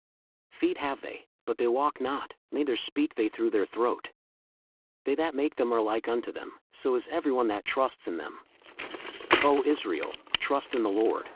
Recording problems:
phone-call audio; poor line
traffic noise; loud; from 8.5 s on; 2 dB below the speech

